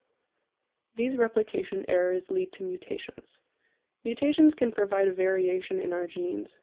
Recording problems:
phone-call audio; poor line

